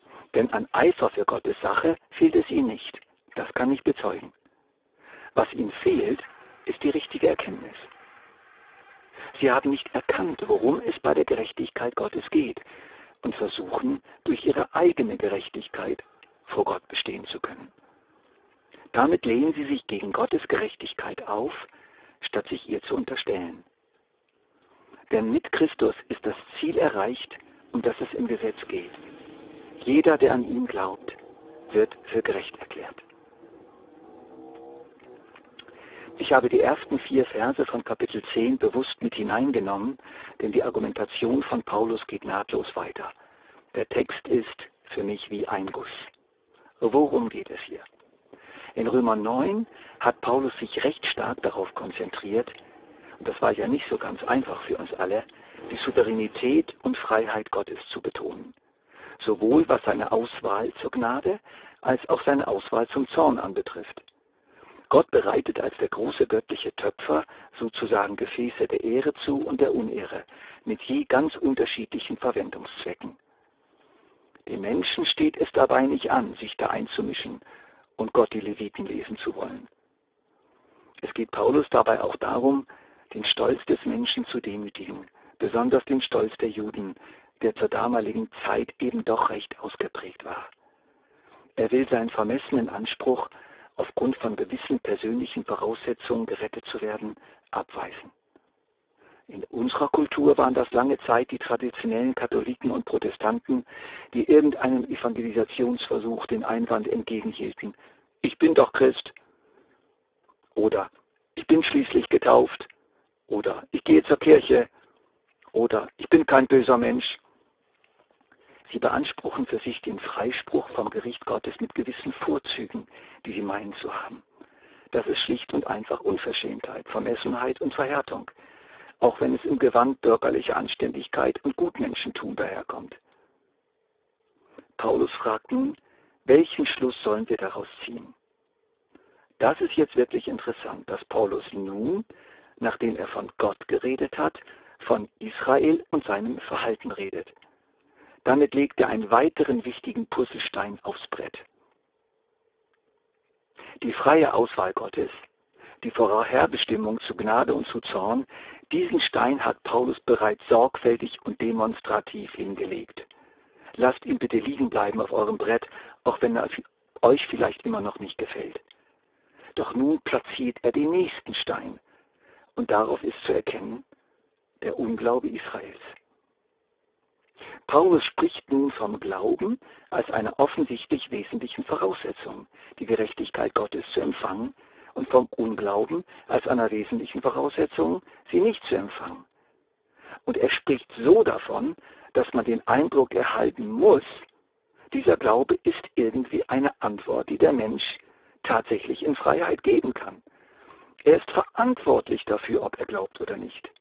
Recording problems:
phone-call audio; poor line; nothing above 3.5 kHz
traffic noise; faint; until 57 s; 25 dB below the speech

